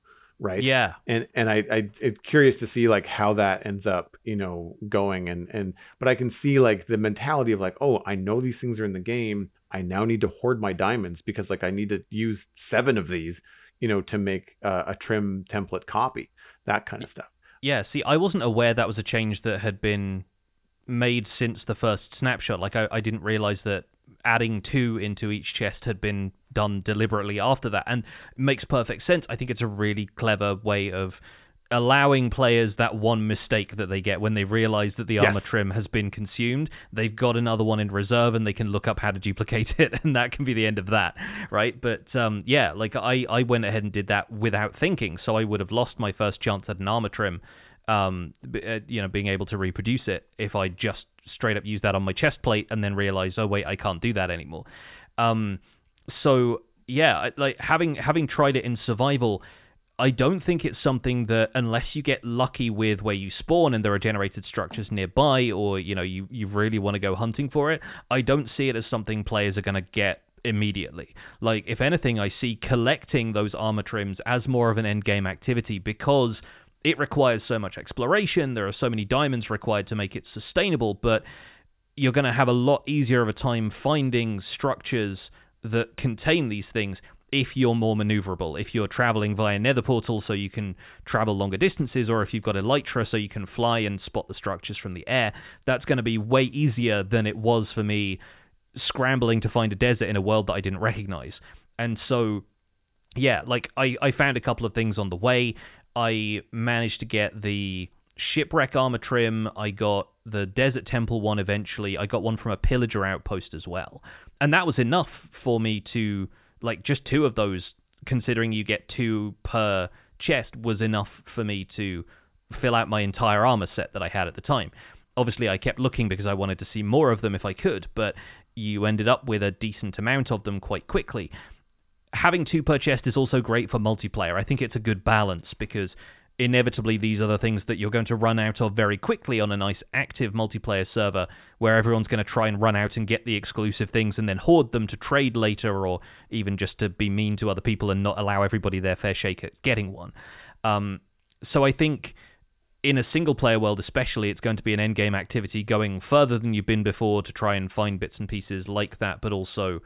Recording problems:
high frequencies cut off; severe; nothing above 4 kHz

